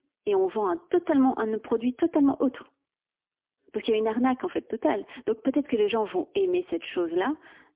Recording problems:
phone-call audio; poor line; nothing above 3.5 kHz

